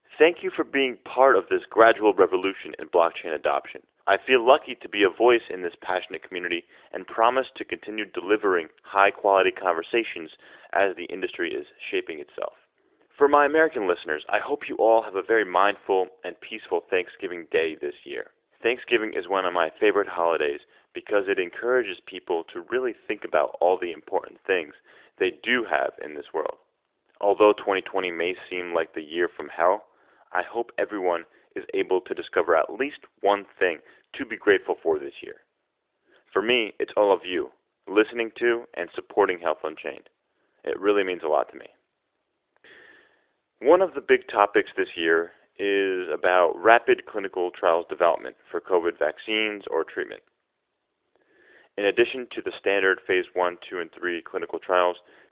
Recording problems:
phone-call audio; nothing above 3.5 kHz

